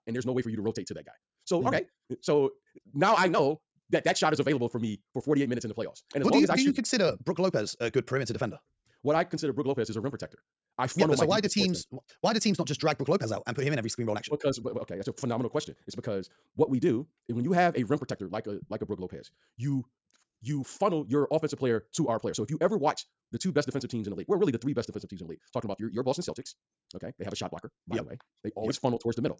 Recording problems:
wrong speed, natural pitch; too fast; 1.8 times normal speed
high frequencies cut off; noticeable; nothing above 8 kHz

